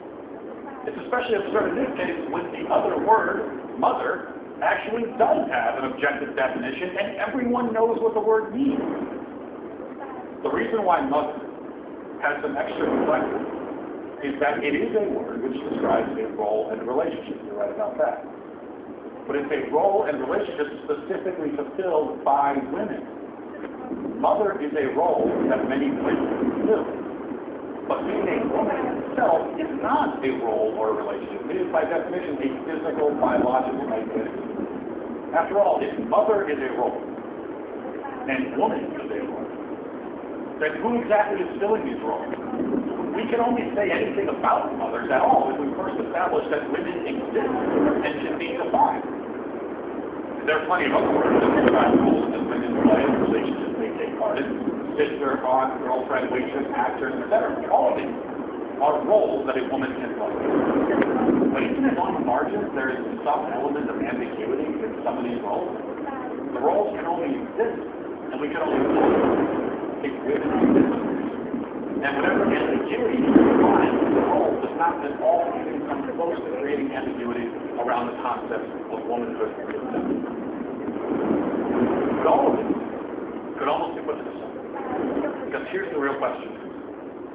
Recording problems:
room echo; slight; dies away in 0.7 s
phone-call audio
off-mic speech; somewhat distant
wind noise on the microphone; heavy; 5 dB below the speech

